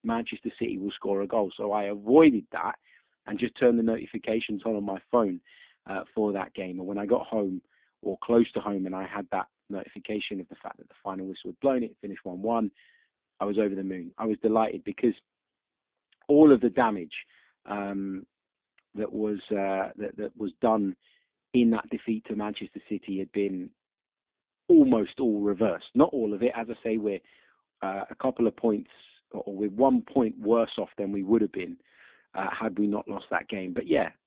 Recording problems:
phone-call audio; poor line

